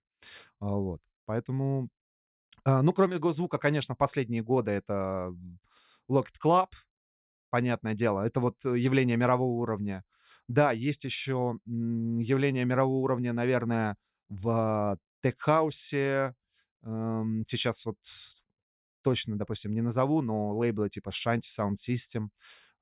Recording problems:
high frequencies cut off; severe; nothing above 4 kHz

